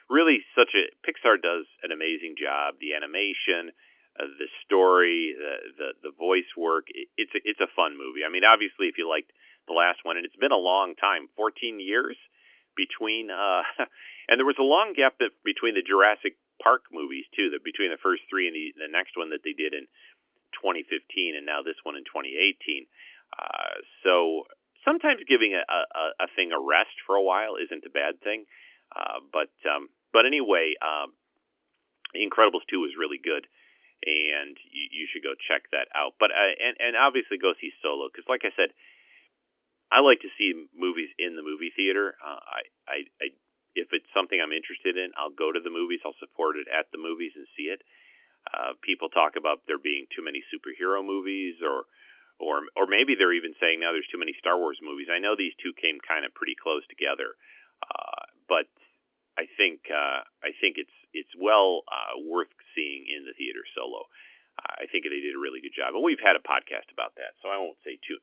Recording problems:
phone-call audio; nothing above 3.5 kHz

